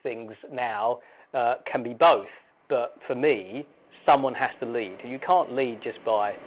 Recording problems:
phone-call audio
wind in the background; faint; throughout; 25 dB below the speech

